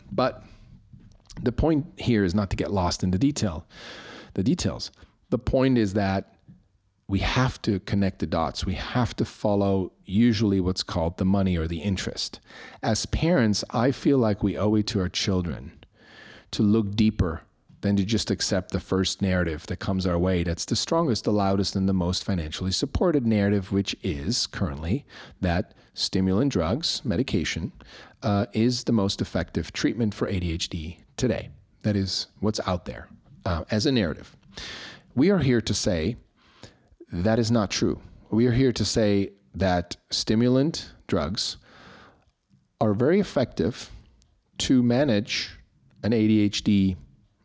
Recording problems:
high frequencies cut off; noticeable; nothing above 8 kHz

